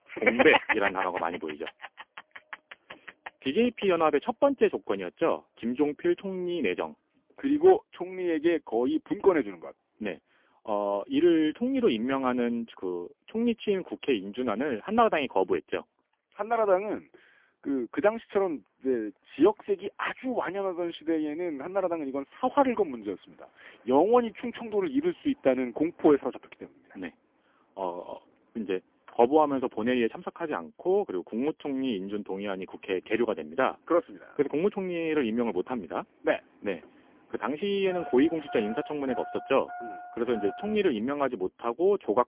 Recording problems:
phone-call audio; poor line; nothing above 3.5 kHz
traffic noise; noticeable; throughout; 15 dB below the speech

